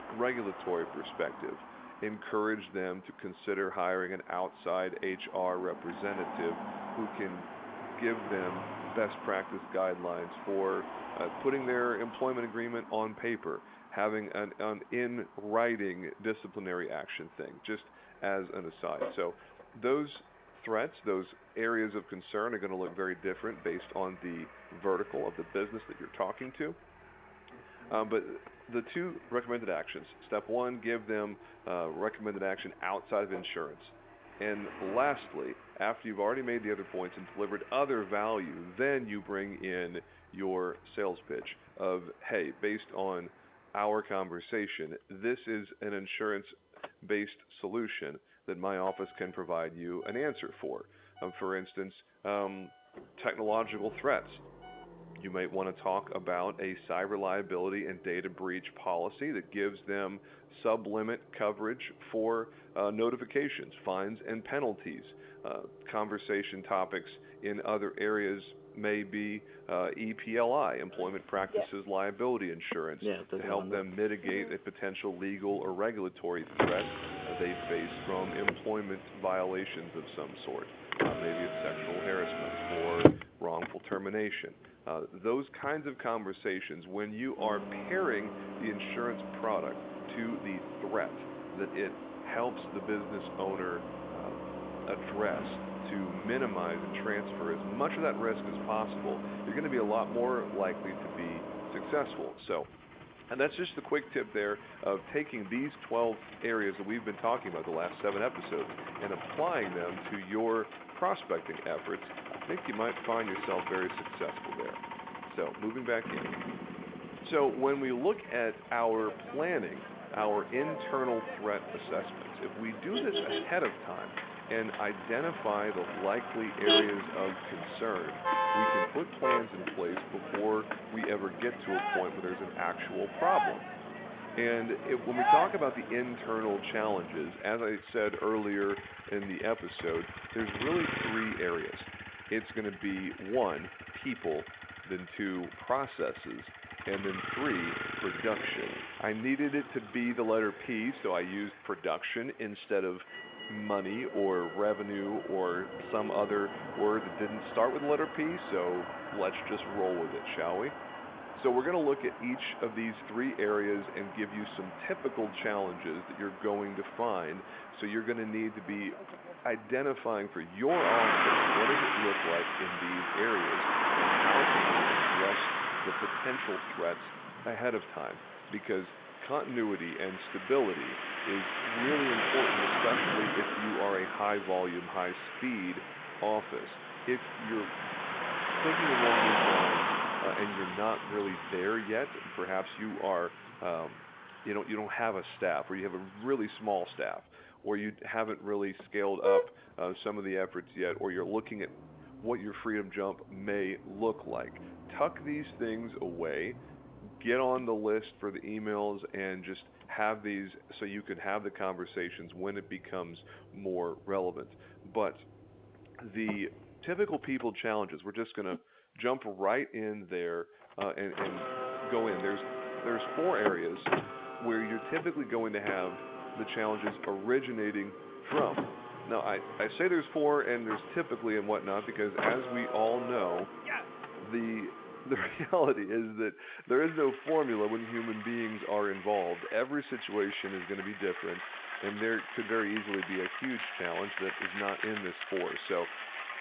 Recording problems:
phone-call audio; nothing above 3.5 kHz
traffic noise; loud; throughout; 2 dB below the speech

